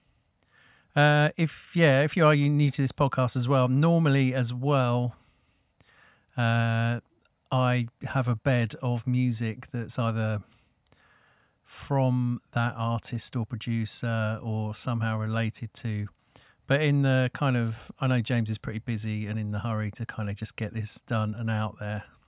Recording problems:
high frequencies cut off; severe; nothing above 4 kHz

